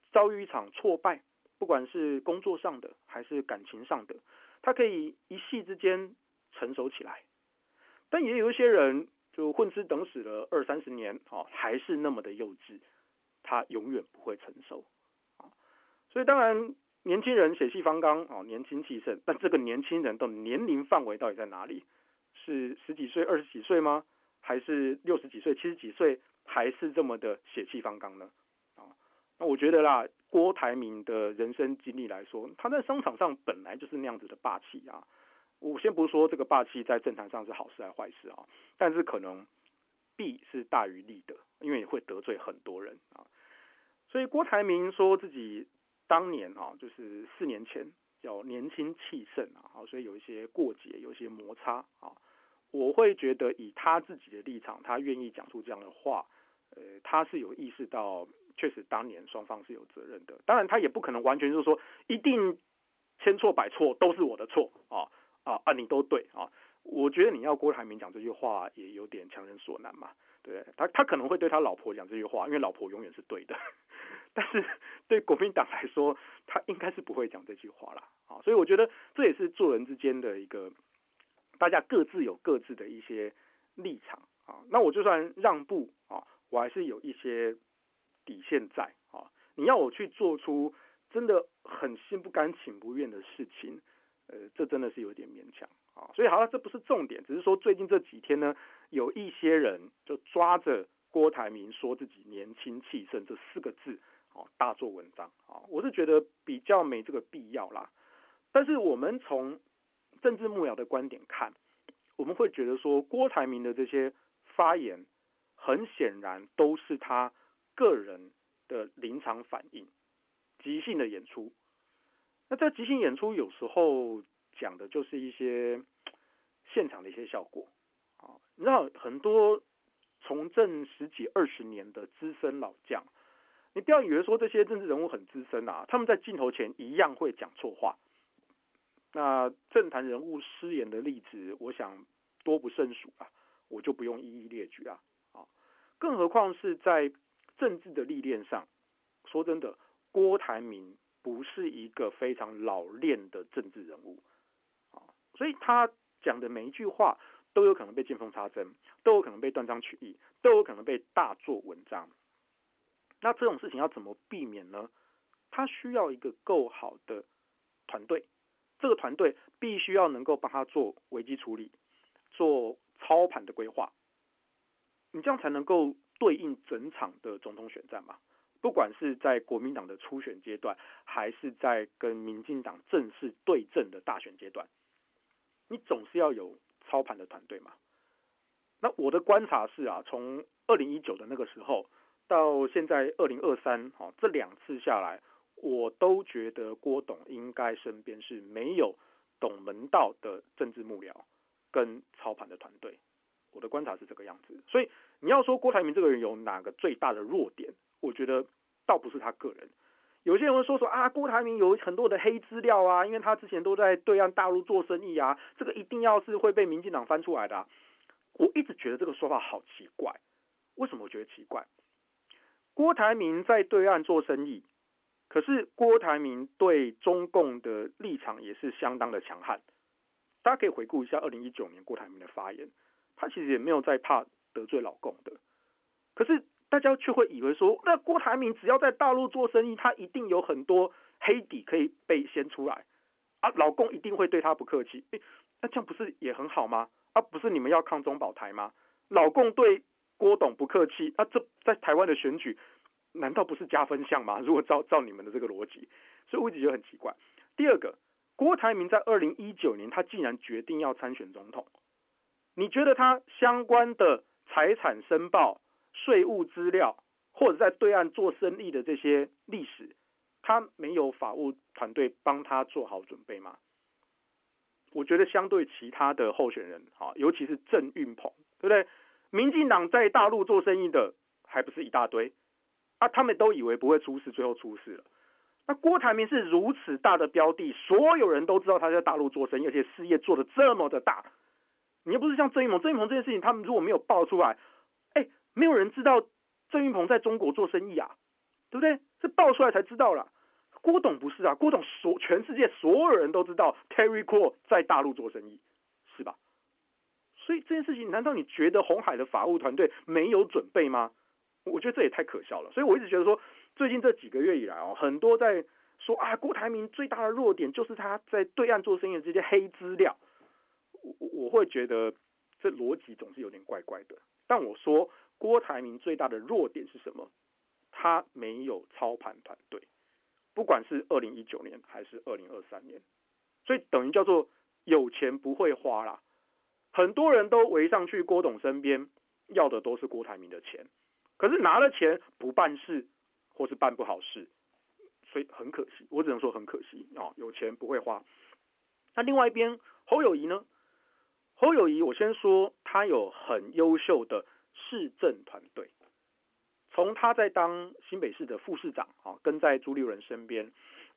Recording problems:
phone-call audio

